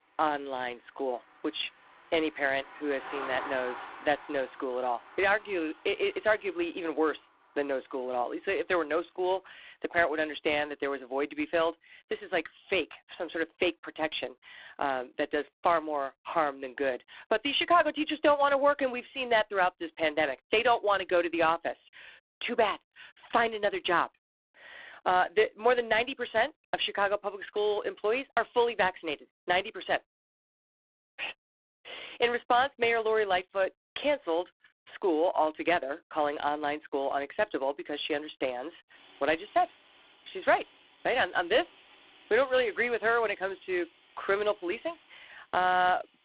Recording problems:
phone-call audio; poor line
traffic noise; noticeable; throughout; 20 dB below the speech

